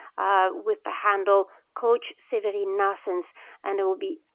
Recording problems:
phone-call audio

